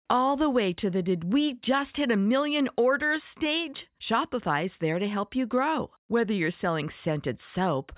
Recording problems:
high frequencies cut off; severe; nothing above 4 kHz

